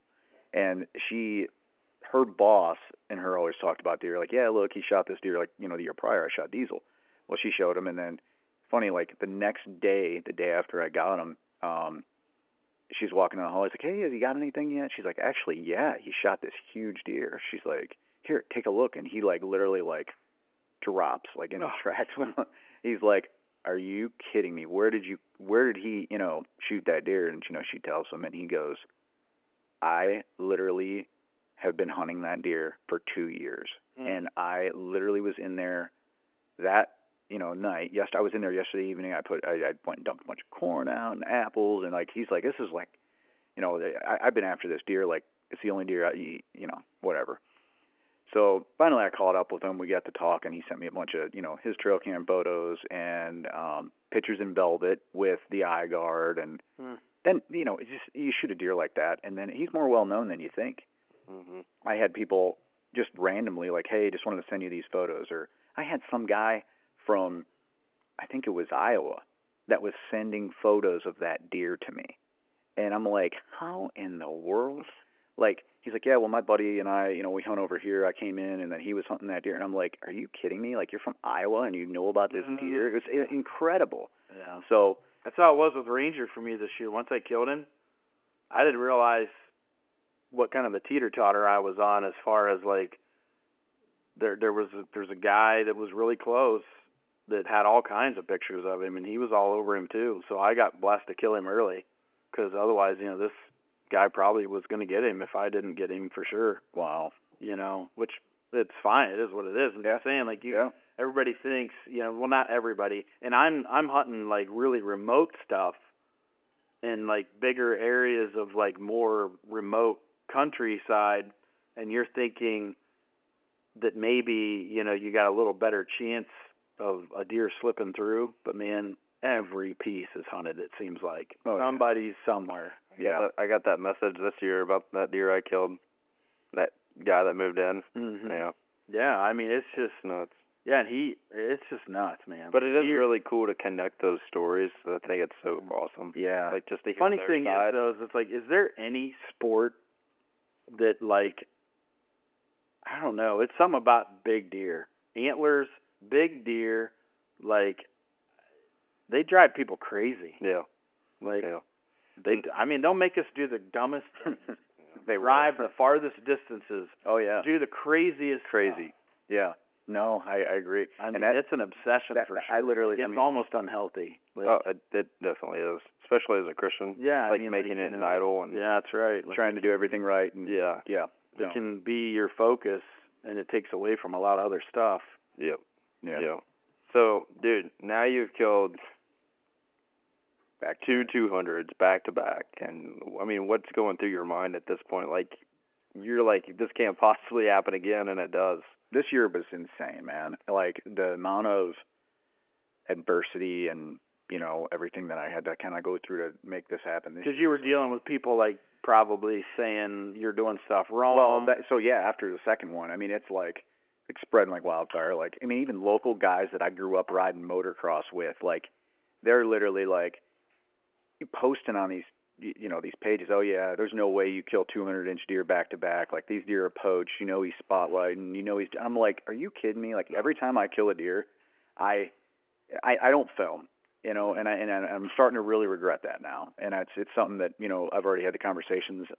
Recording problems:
phone-call audio

